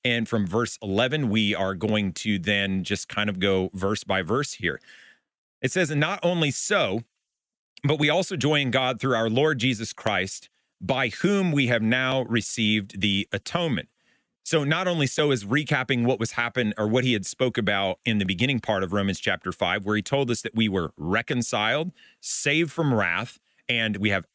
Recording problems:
high frequencies cut off; noticeable; nothing above 8 kHz

